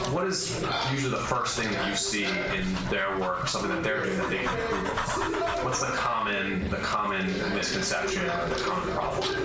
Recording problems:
off-mic speech; far
squashed, flat; heavily
room echo; noticeable; dies away in 0.3 s
high frequencies cut off; noticeable; nothing above 8 kHz
animal sounds; loud; throughout; 7 dB below the speech
voice in the background; loud; throughout; 5 dB below the speech

